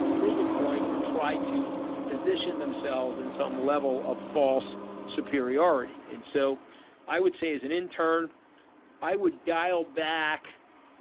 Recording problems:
phone-call audio; nothing above 3.5 kHz
traffic noise; loud; throughout; 4 dB below the speech

